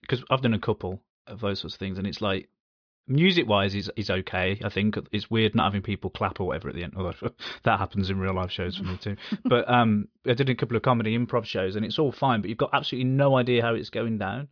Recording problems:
high frequencies cut off; noticeable; nothing above 5.5 kHz

